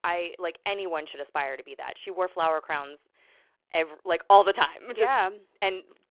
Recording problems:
phone-call audio

